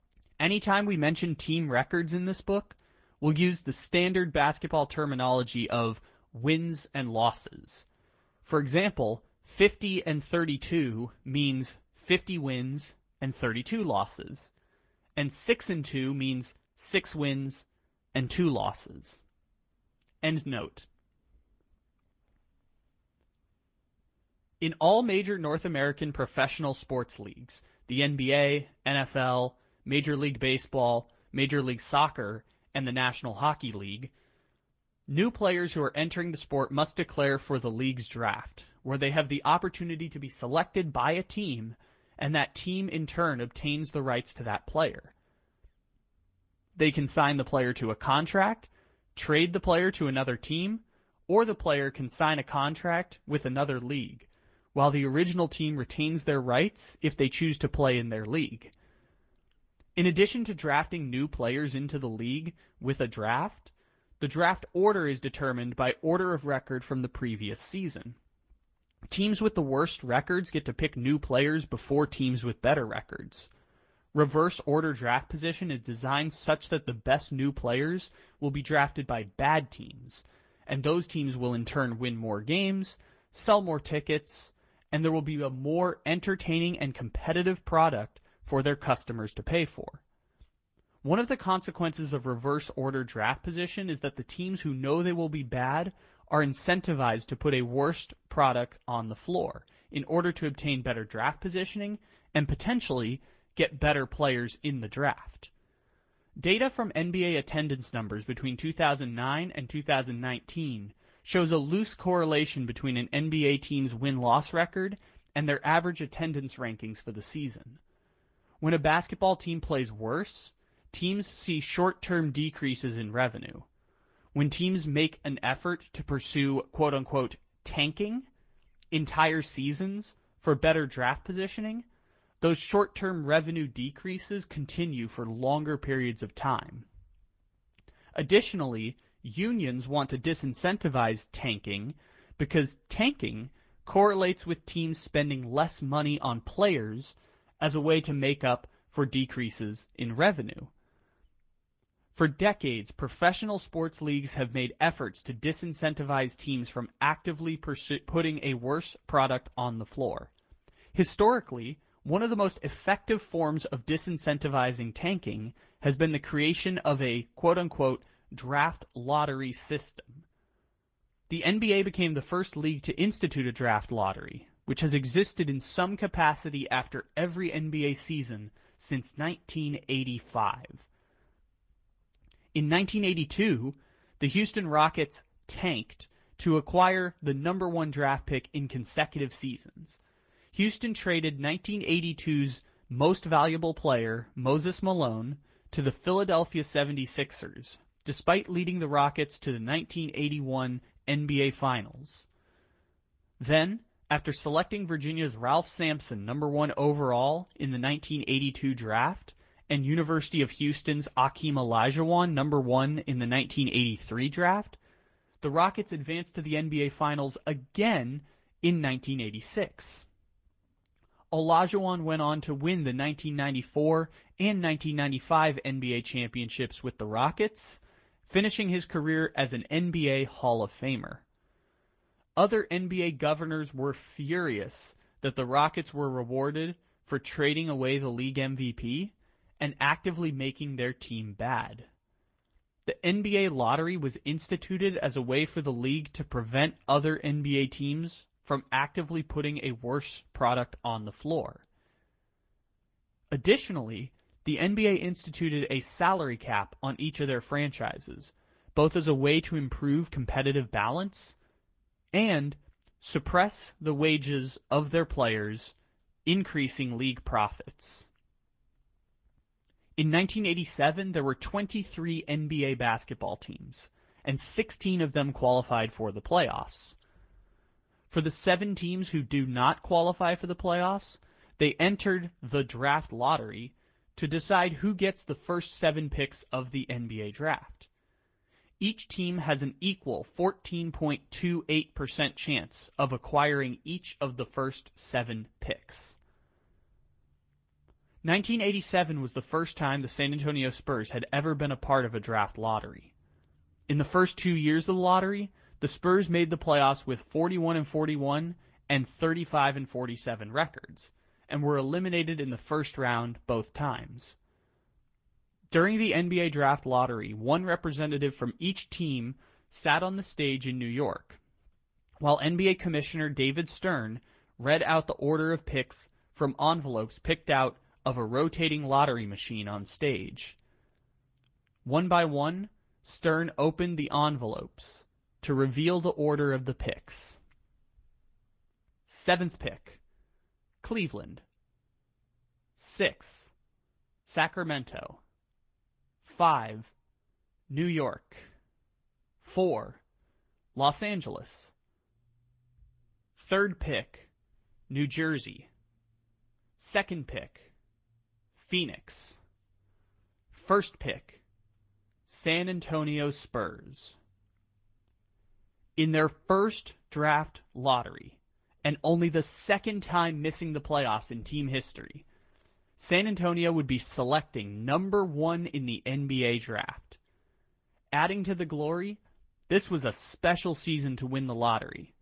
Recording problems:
high frequencies cut off; severe; nothing above 4 kHz
garbled, watery; slightly

